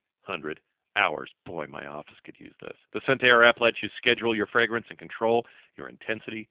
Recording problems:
phone-call audio; poor line; nothing above 3.5 kHz

